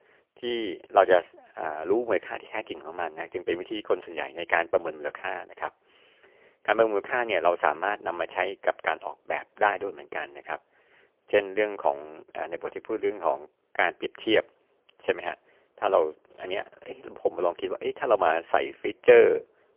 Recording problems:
phone-call audio; poor line; nothing above 3 kHz

